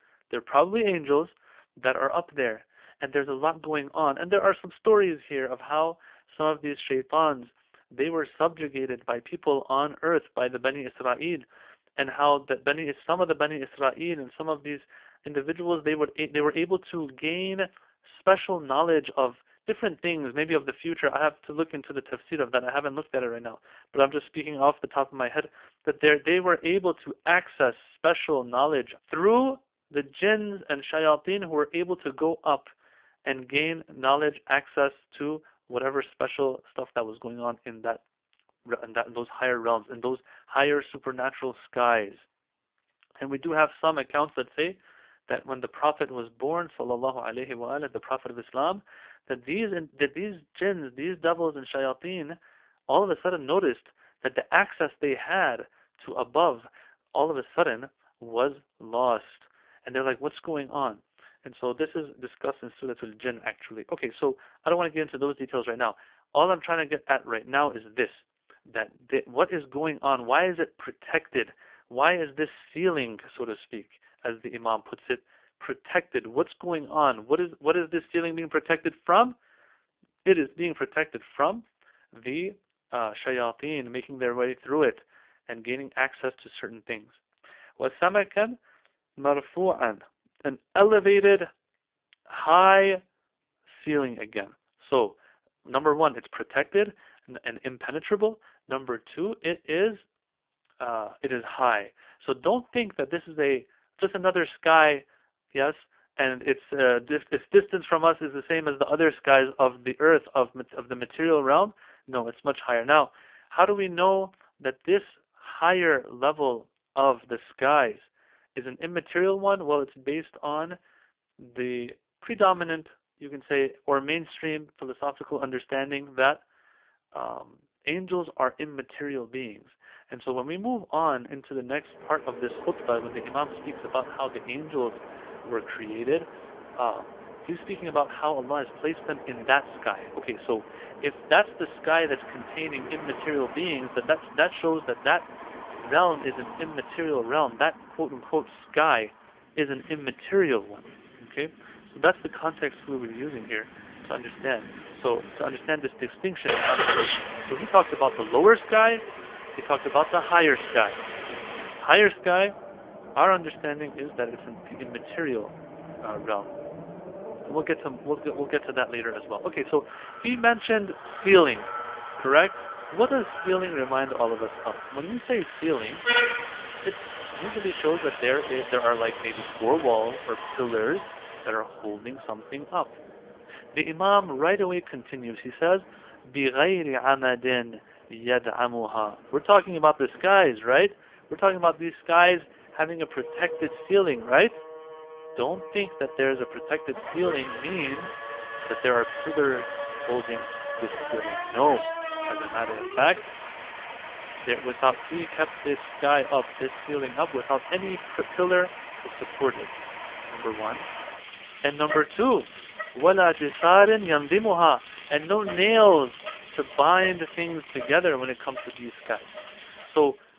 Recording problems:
phone-call audio; poor line; nothing above 3 kHz
traffic noise; noticeable; from 2:12 on; 10 dB below the speech

